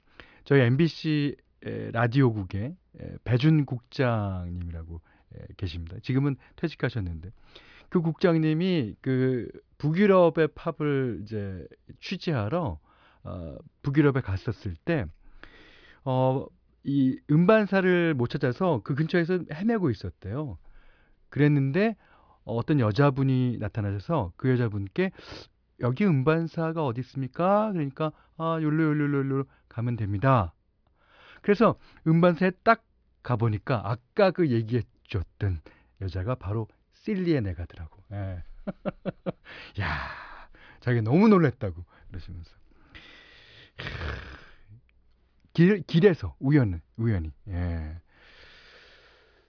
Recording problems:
high frequencies cut off; noticeable; nothing above 5.5 kHz

